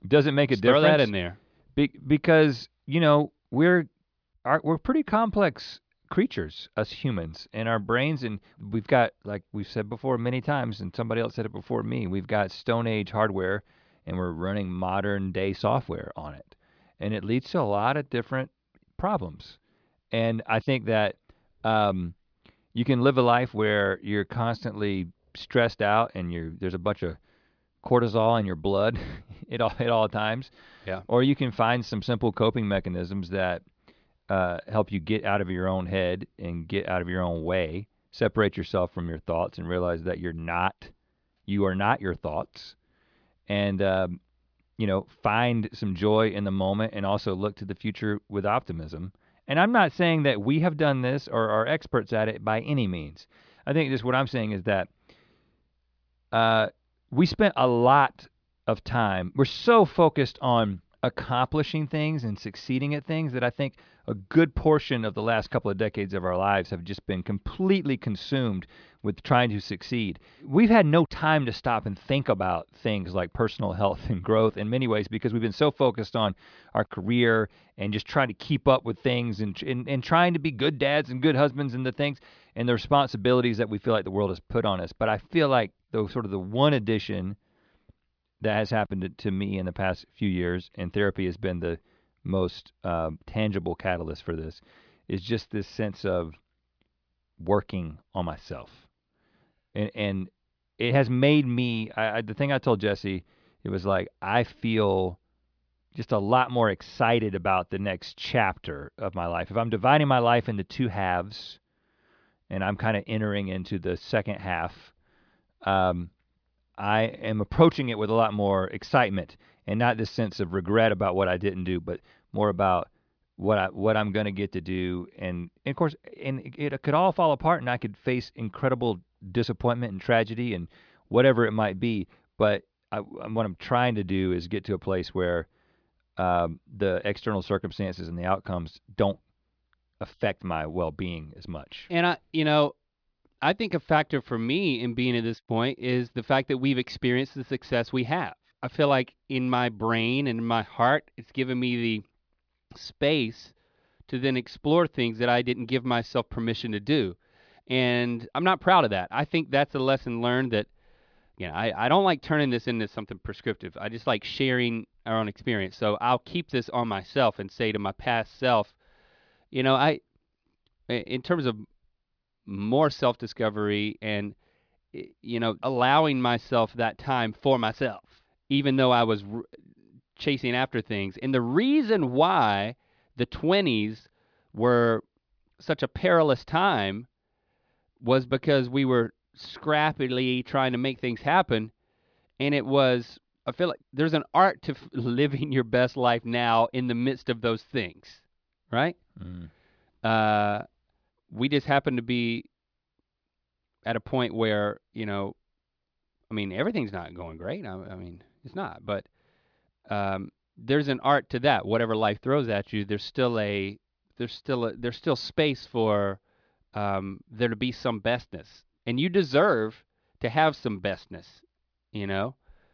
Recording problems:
high frequencies cut off; noticeable; nothing above 5.5 kHz

